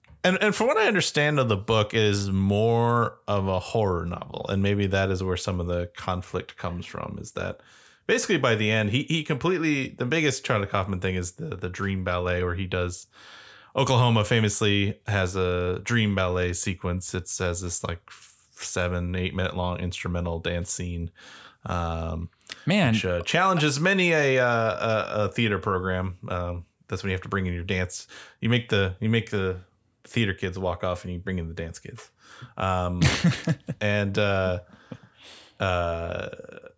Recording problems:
high frequencies cut off; noticeable; nothing above 8 kHz

